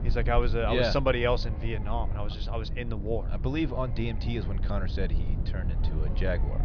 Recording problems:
high frequencies cut off; noticeable; nothing above 5.5 kHz
low rumble; noticeable; throughout; 15 dB below the speech

